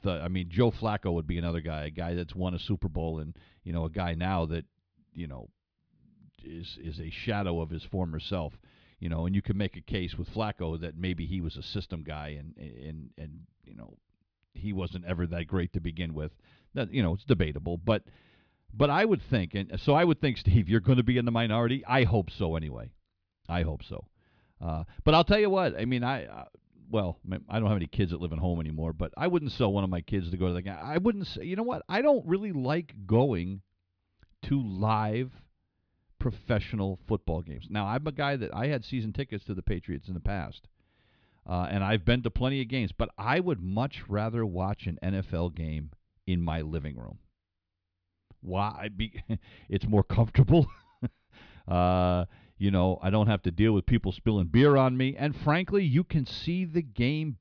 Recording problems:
high frequencies cut off; noticeable; nothing above 5.5 kHz

